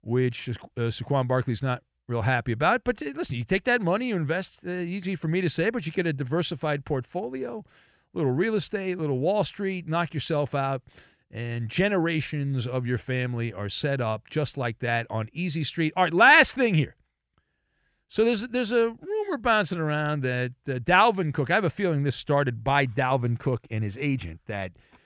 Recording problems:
high frequencies cut off; severe; nothing above 4 kHz

